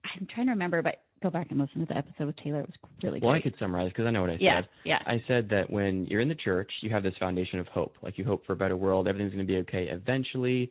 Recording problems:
high frequencies cut off; severe; nothing above 3.5 kHz
garbled, watery; slightly

